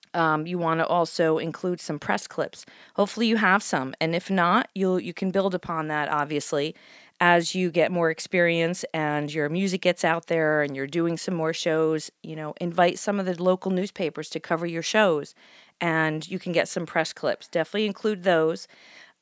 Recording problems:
high frequencies cut off; noticeable; nothing above 8 kHz

